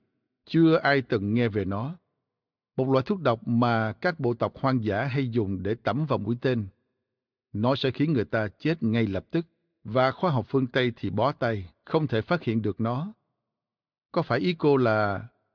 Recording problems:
high frequencies cut off; noticeable; nothing above 5.5 kHz

